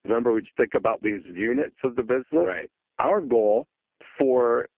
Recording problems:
phone-call audio; poor line

